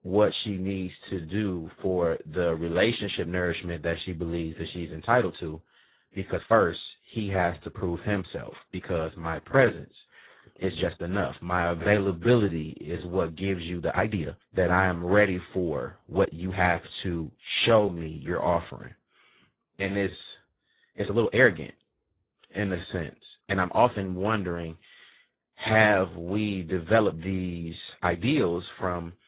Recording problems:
garbled, watery; badly
high frequencies cut off; severe; nothing above 4 kHz
uneven, jittery; strongly; from 1 to 28 s

